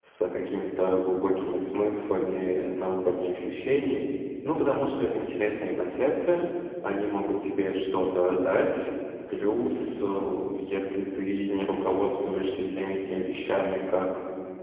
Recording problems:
phone-call audio; poor line; nothing above 3 kHz
off-mic speech; far
room echo; noticeable; dies away in 2.1 s

